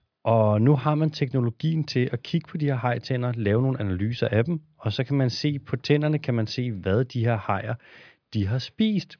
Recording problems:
high frequencies cut off; noticeable; nothing above 5.5 kHz

